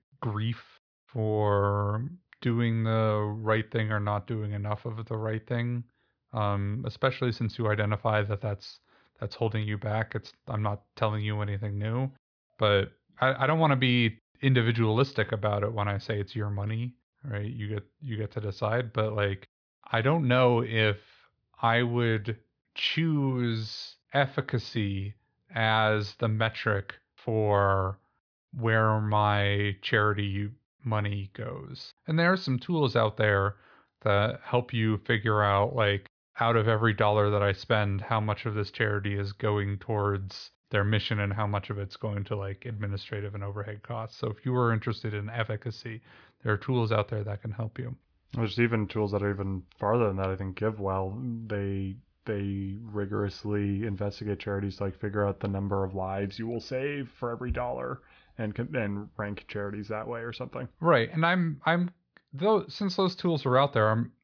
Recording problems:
high frequencies cut off; noticeable; nothing above 5.5 kHz

